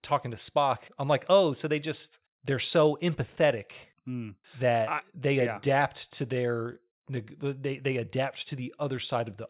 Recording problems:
high frequencies cut off; severe; nothing above 4 kHz

